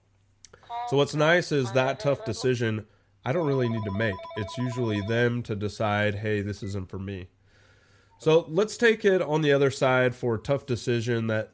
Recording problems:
high frequencies cut off; noticeable; nothing above 8 kHz
phone ringing; noticeable; from 0.5 to 8.5 s; peak 10 dB below the speech

